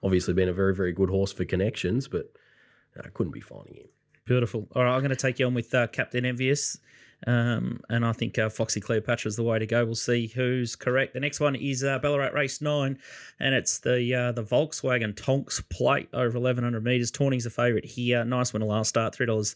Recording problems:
high frequencies cut off; noticeable; nothing above 8 kHz

